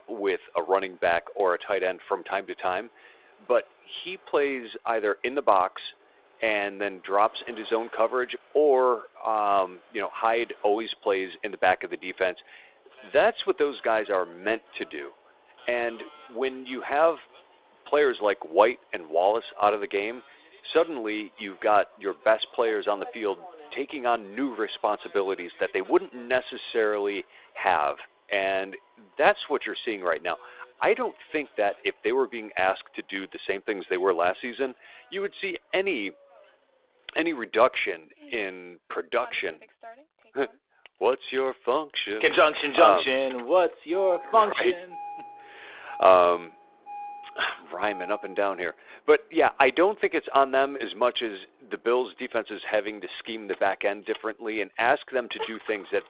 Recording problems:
phone-call audio; nothing above 3.5 kHz
traffic noise; faint; throughout; 20 dB below the speech

